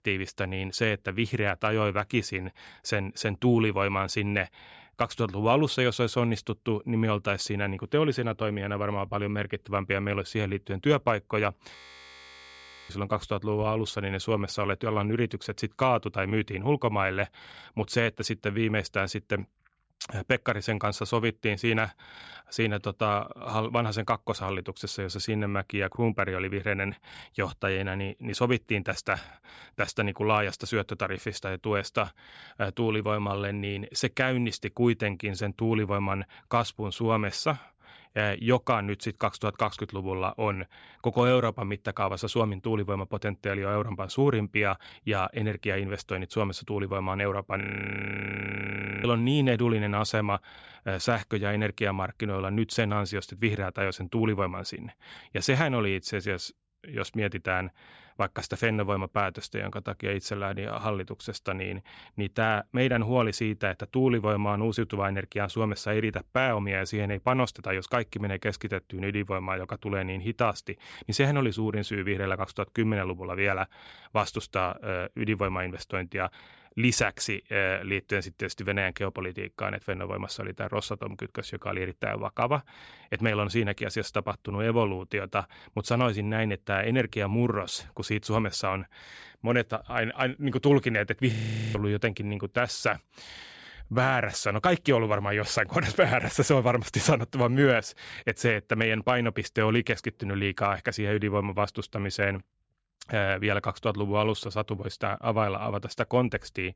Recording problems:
high frequencies cut off; noticeable; nothing above 8 kHz
audio freezing; at 12 s for 1 s, at 48 s for 1.5 s and at 1:31

